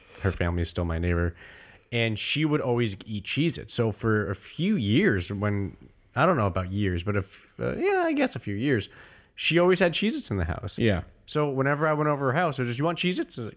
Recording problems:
high frequencies cut off; severe; nothing above 4 kHz

